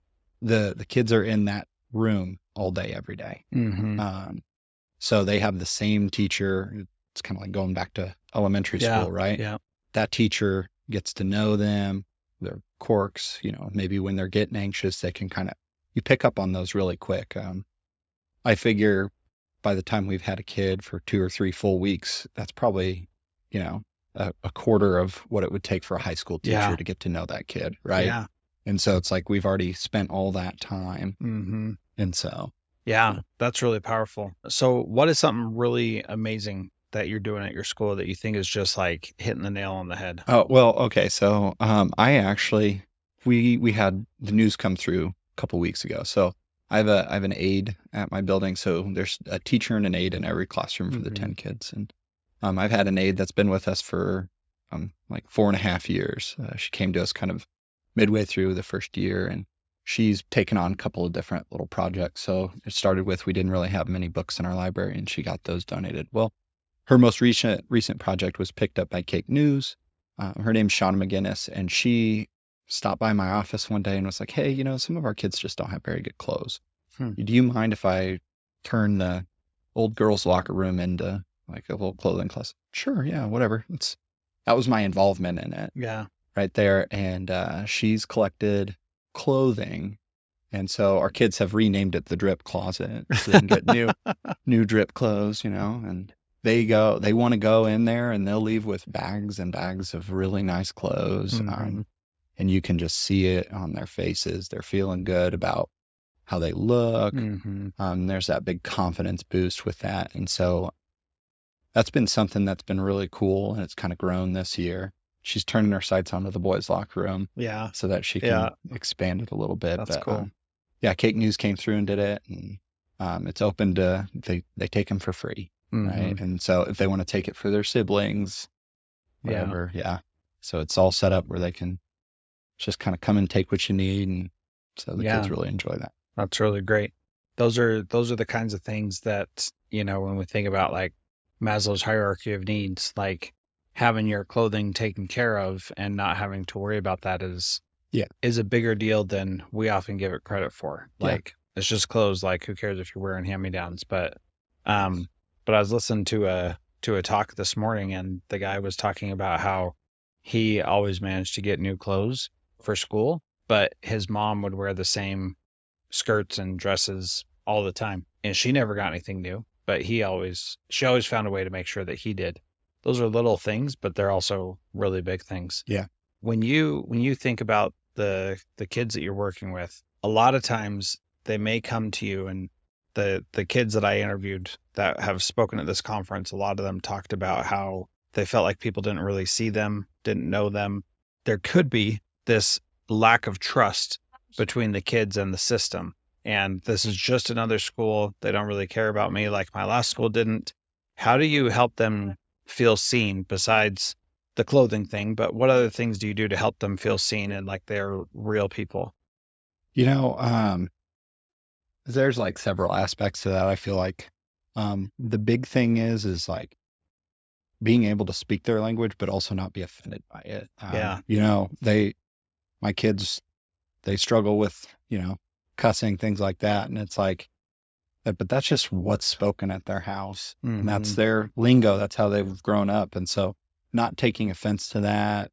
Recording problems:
high frequencies cut off; noticeable; nothing above 8 kHz

